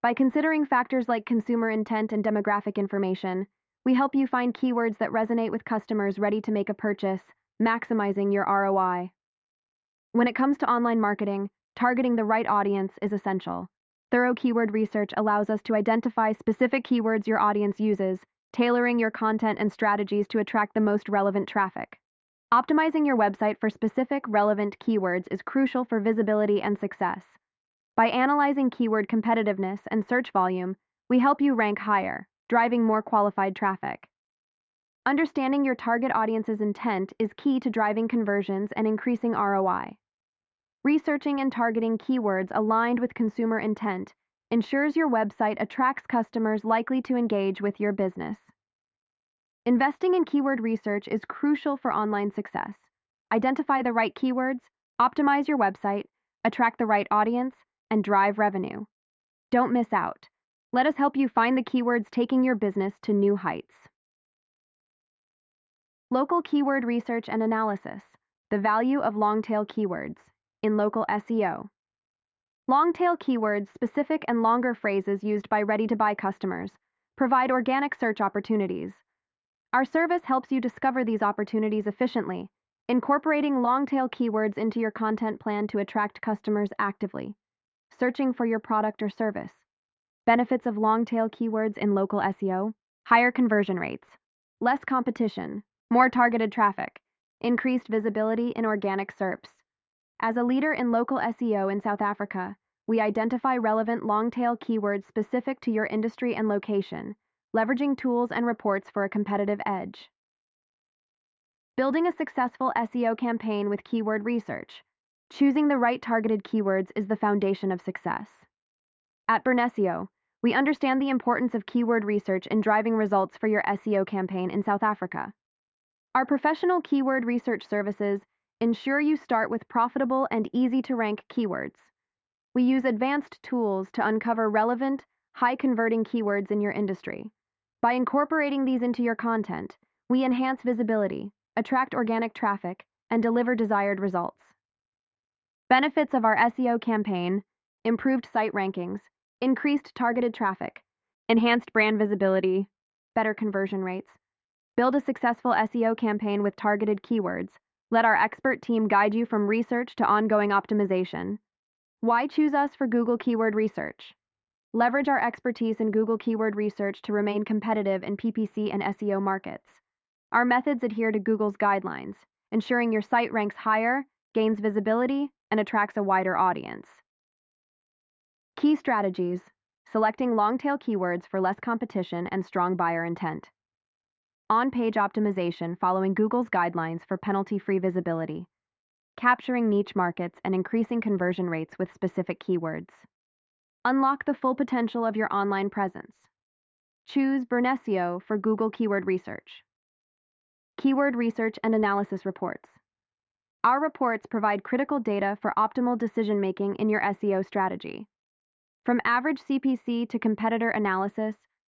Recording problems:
muffled; very slightly; fading above 2 kHz
high frequencies cut off; slight; nothing above 8 kHz

